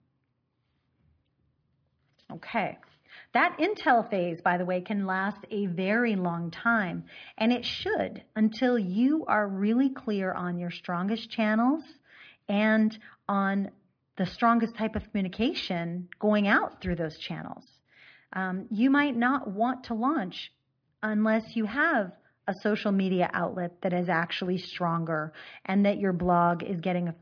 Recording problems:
high frequencies cut off; noticeable; nothing above 5.5 kHz

